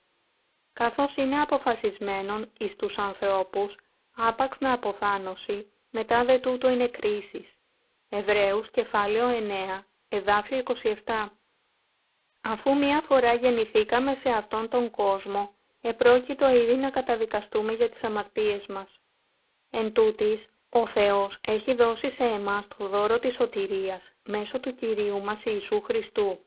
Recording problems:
phone-call audio; poor line; nothing above 4 kHz

